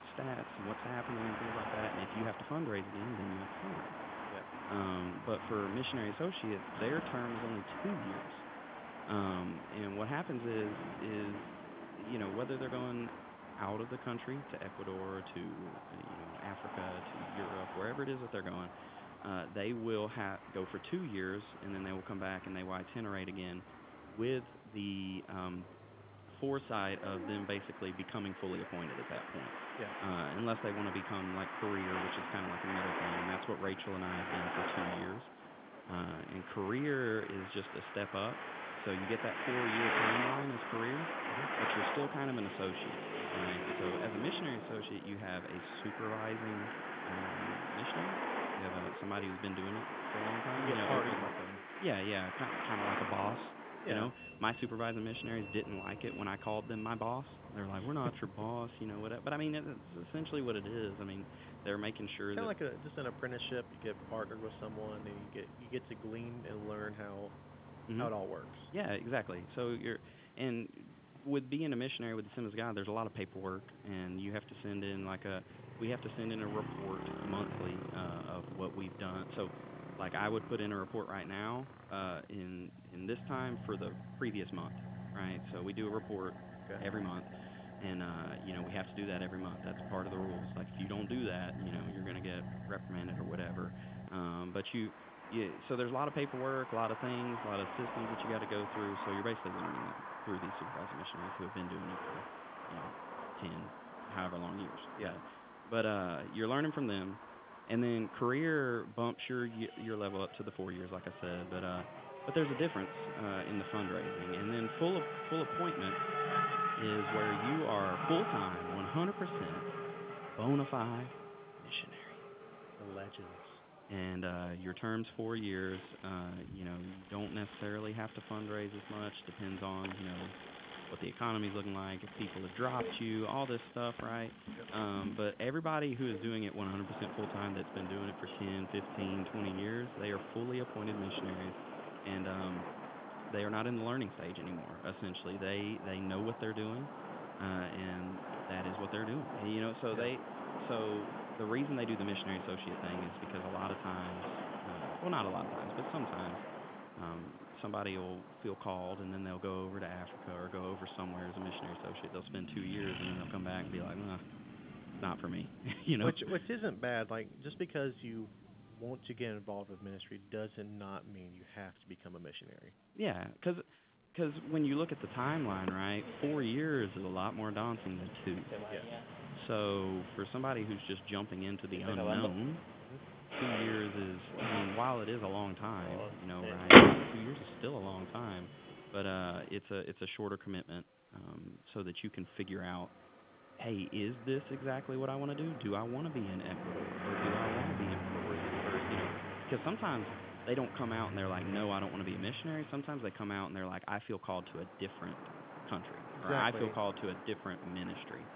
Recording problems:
phone-call audio; nothing above 3.5 kHz
traffic noise; very loud; throughout; 1 dB above the speech

